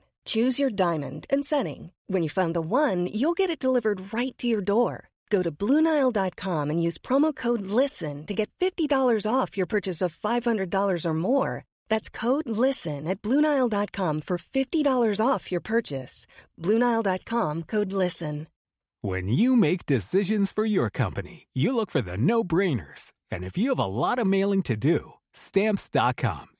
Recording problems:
high frequencies cut off; severe; nothing above 4 kHz

